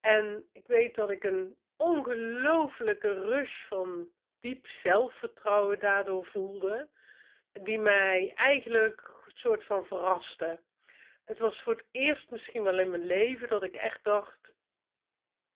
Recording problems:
phone-call audio; poor line

